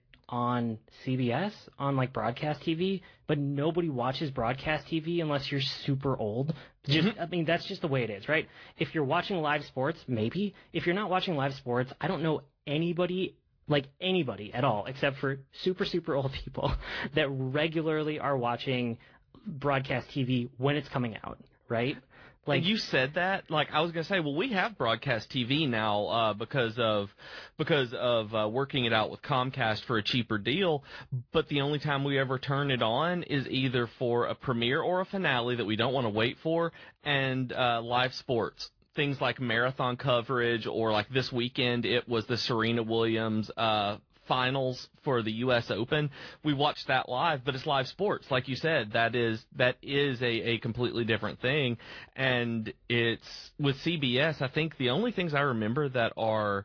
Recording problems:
high frequencies cut off; noticeable; nothing above 5.5 kHz
garbled, watery; slightly

